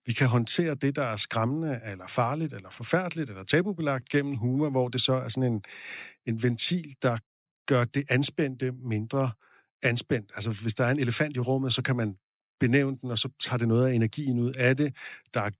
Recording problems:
high frequencies cut off; severe; nothing above 4 kHz

